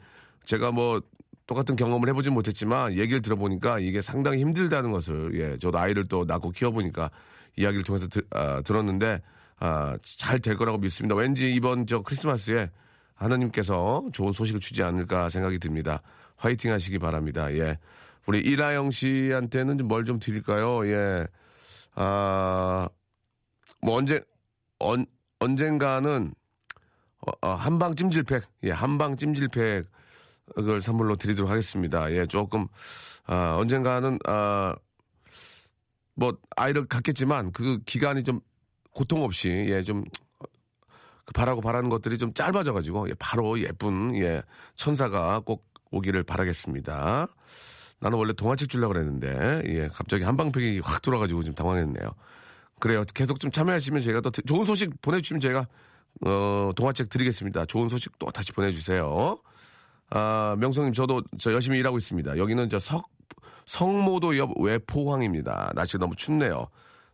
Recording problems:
high frequencies cut off; severe; nothing above 4 kHz

